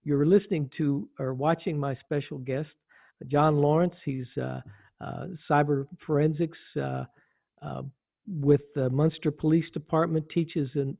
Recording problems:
high frequencies cut off; severe; nothing above 4 kHz

